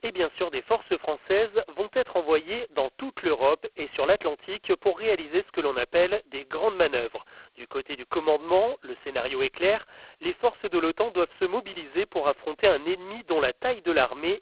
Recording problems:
phone-call audio; poor line; nothing above 4 kHz

